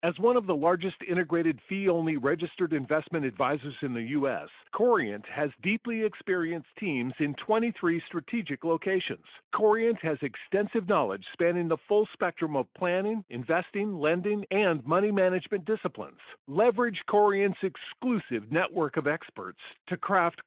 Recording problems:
phone-call audio

